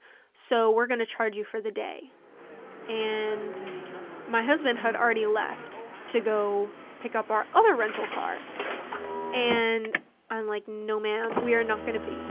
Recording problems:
phone-call audio; nothing above 3.5 kHz
traffic noise; noticeable; from 2.5 s on; 10 dB below the speech

